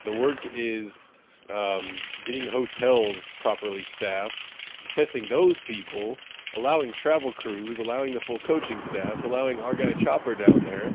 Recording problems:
phone-call audio; poor line; nothing above 3.5 kHz
traffic noise; loud; throughout; 4 dB below the speech

